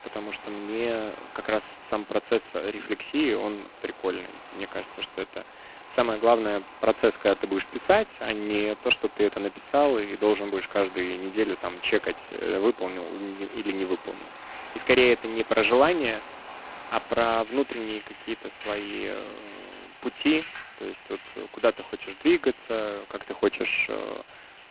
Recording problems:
phone-call audio; poor line; nothing above 4 kHz
rain or running water; noticeable; throughout; 20 dB below the speech
hiss; faint; throughout; 25 dB below the speech

